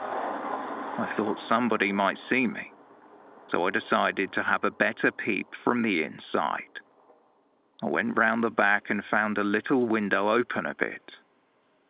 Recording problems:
phone-call audio; nothing above 3.5 kHz
traffic noise; noticeable; throughout; 10 dB below the speech

